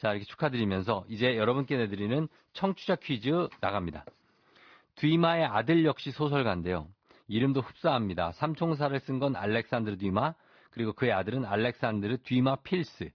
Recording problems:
high frequencies cut off; noticeable; nothing above 5.5 kHz
garbled, watery; slightly

